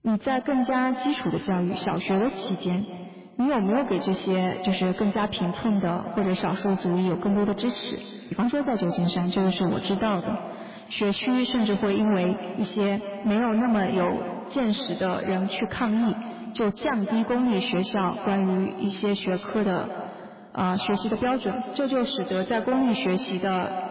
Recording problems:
echo of what is said; strong; throughout; 210 ms later, 10 dB below the speech
garbled, watery; badly
high frequencies cut off; severe; nothing above 4 kHz
distortion; slight; 18% of the sound clipped

